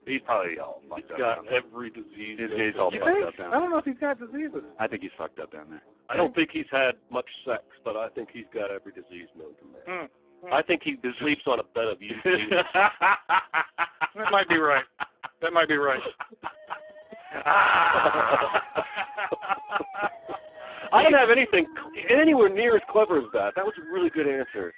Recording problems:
phone-call audio; poor line
background music; faint; throughout; 25 dB below the speech

